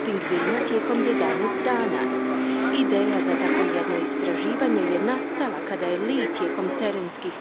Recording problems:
phone-call audio
traffic noise; very loud; throughout; 2 dB above the speech

